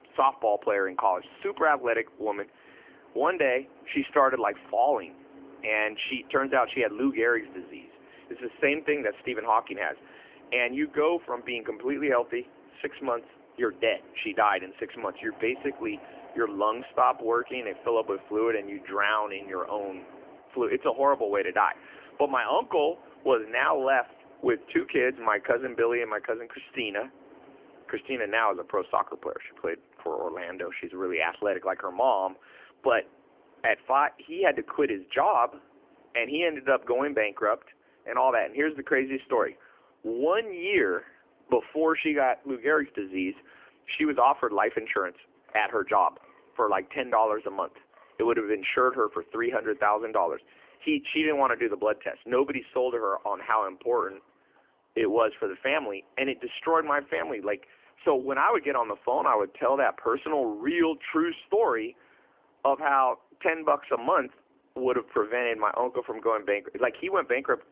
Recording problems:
phone-call audio; nothing above 3 kHz
wind in the background; faint; throughout; 25 dB below the speech

